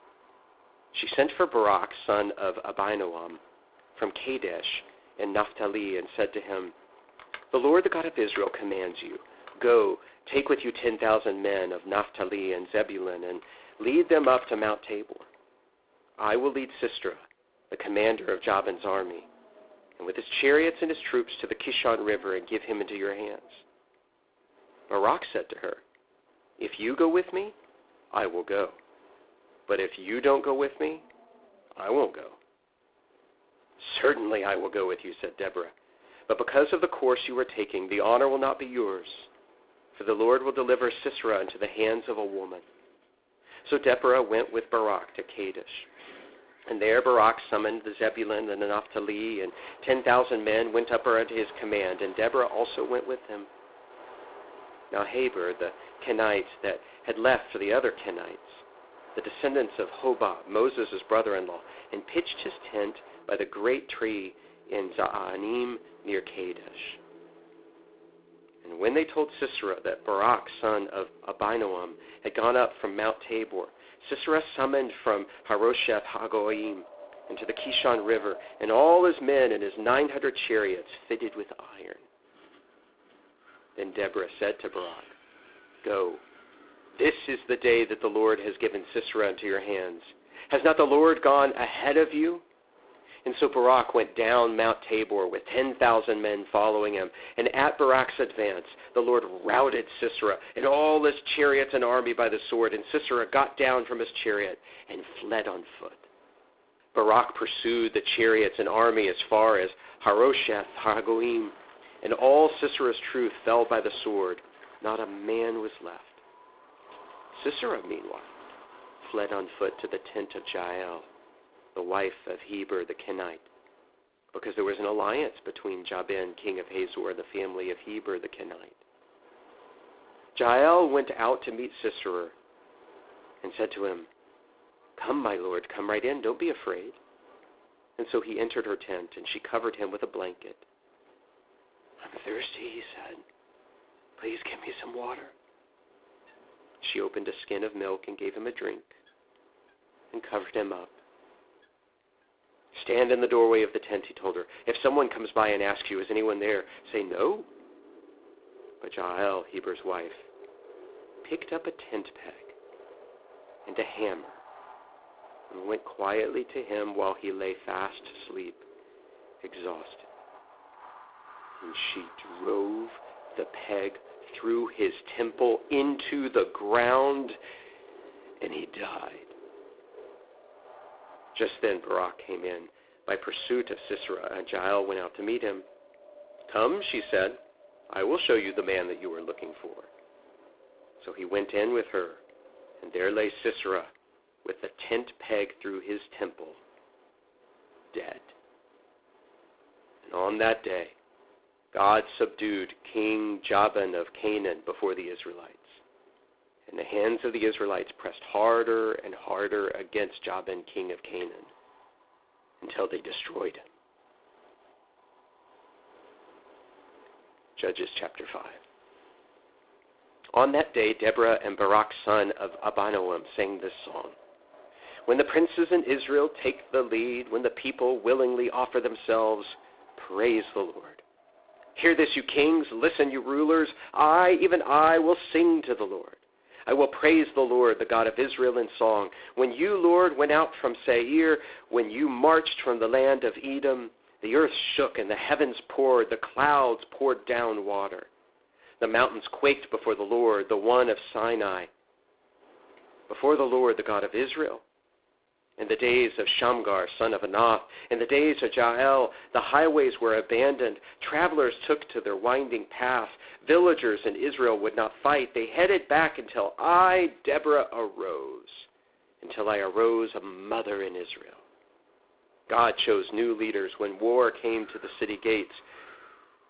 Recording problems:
phone-call audio; poor line; nothing above 3.5 kHz
wind in the background; faint; throughout; 25 dB below the speech

